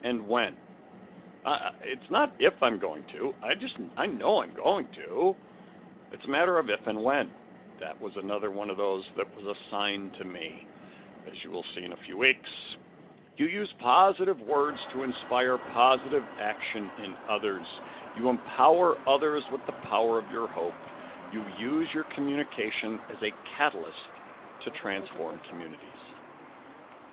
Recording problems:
phone-call audio
traffic noise; noticeable; throughout; 20 dB below the speech

